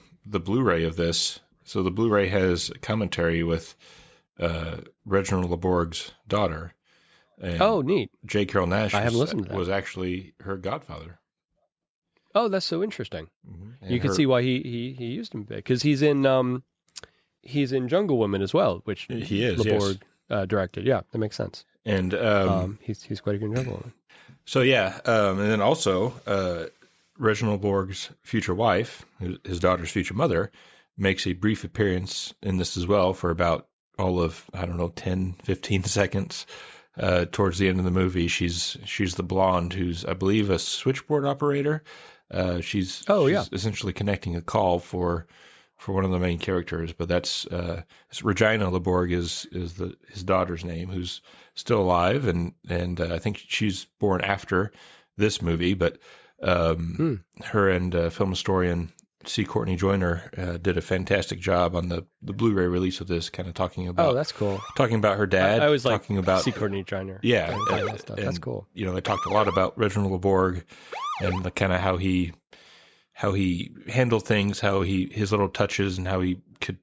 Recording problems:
high frequencies cut off; noticeable; nothing above 8 kHz
siren; noticeable; from 1:05 to 1:11; peak 2 dB below the speech

